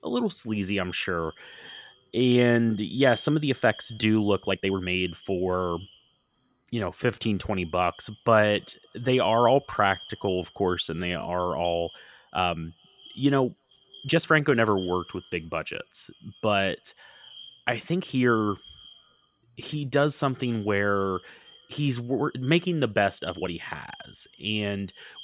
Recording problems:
high frequencies cut off; severe; nothing above 4 kHz
echo of what is said; faint; throughout; 240 ms later, 20 dB below the speech
uneven, jittery; strongly; from 2 to 24 s

